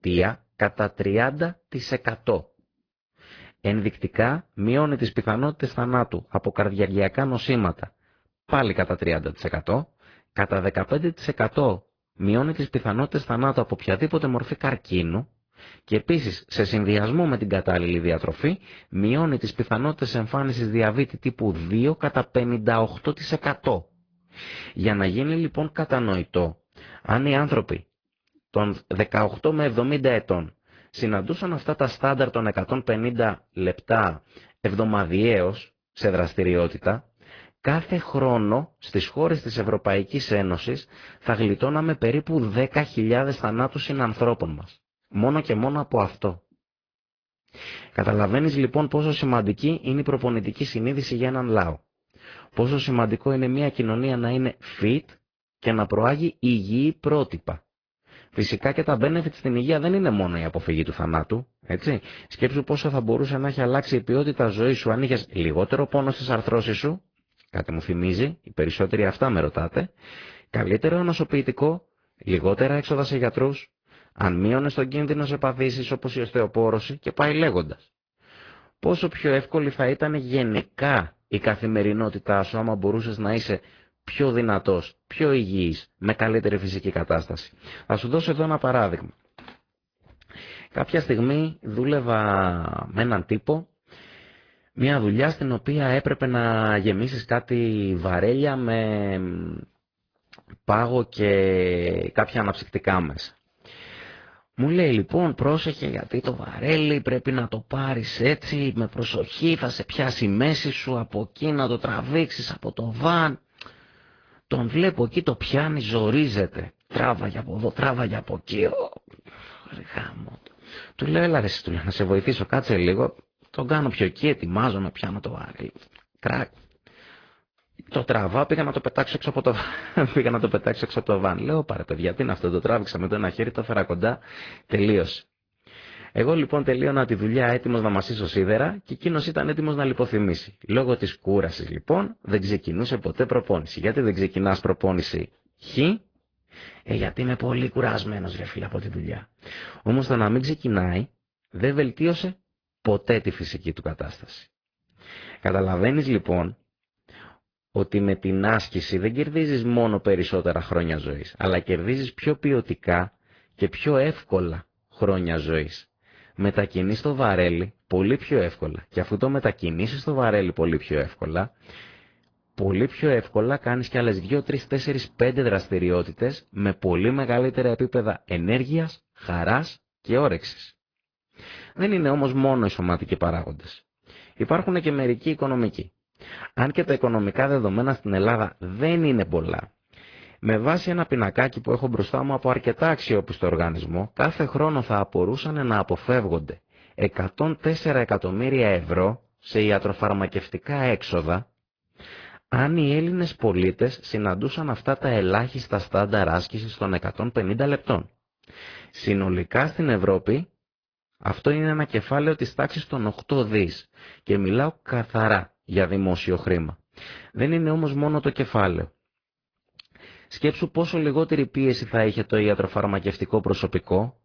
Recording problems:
high frequencies cut off; noticeable; nothing above 5 kHz
garbled, watery; slightly

